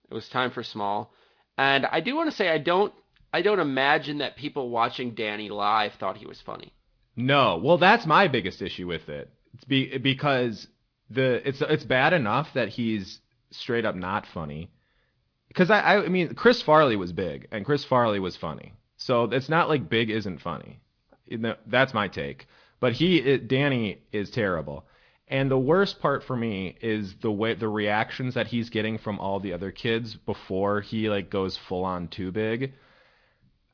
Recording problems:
high frequencies cut off; noticeable; nothing above 5.5 kHz
garbled, watery; slightly

